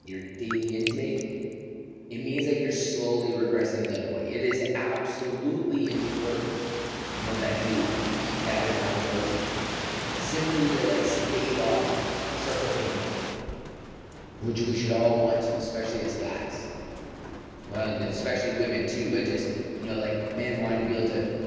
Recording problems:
room echo; strong; dies away in 2.4 s
off-mic speech; far
high frequencies cut off; noticeable; nothing above 8 kHz
rain or running water; loud; throughout; 5 dB below the speech

